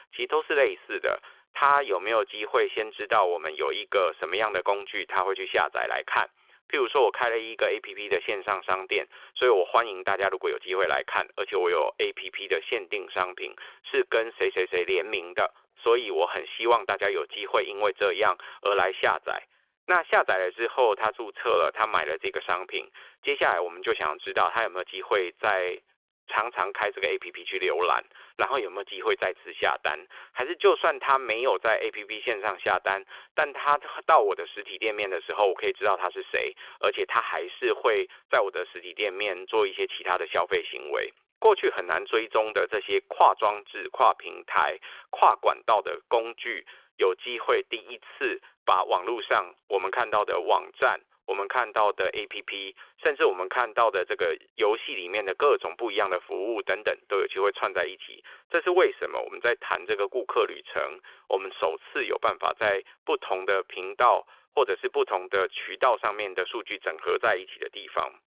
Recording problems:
phone-call audio; nothing above 3.5 kHz

